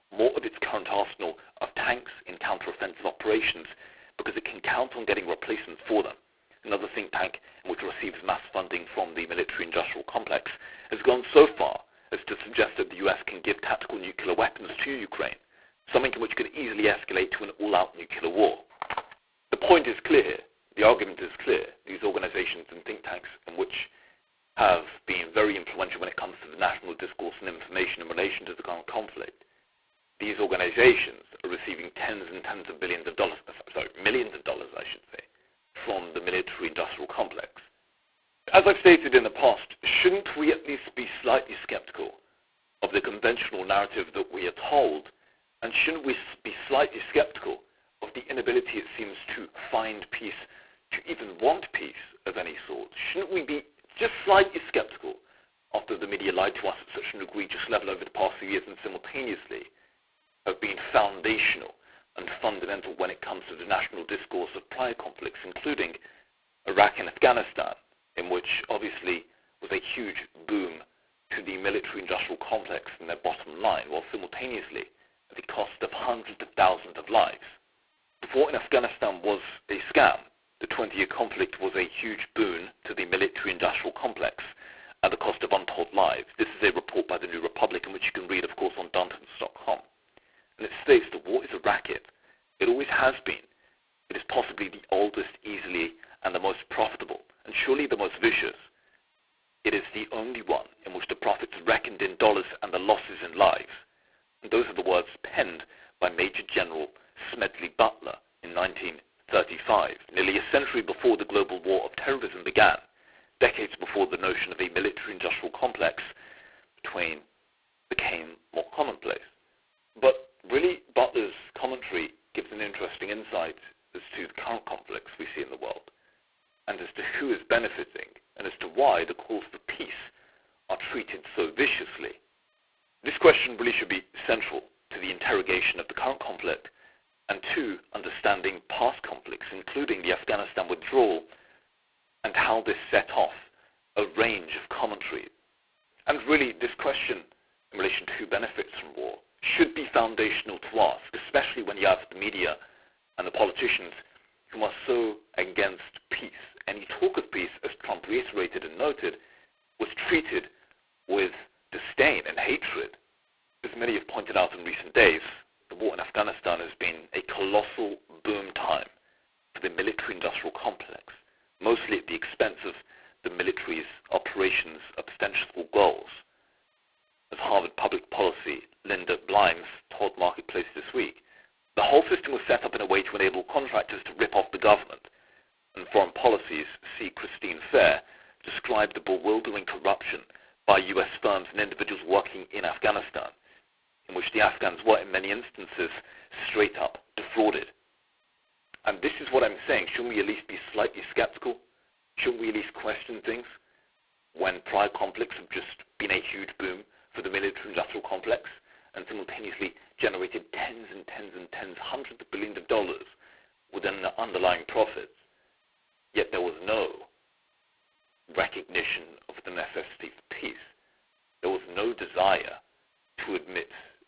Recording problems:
phone-call audio; poor line; nothing above 4 kHz
phone ringing; noticeable; at 19 s; peak 7 dB below the speech

